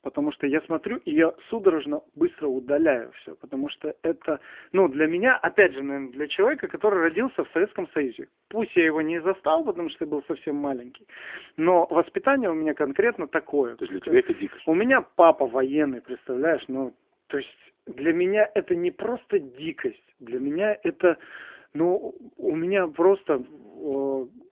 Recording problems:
phone-call audio; nothing above 3 kHz

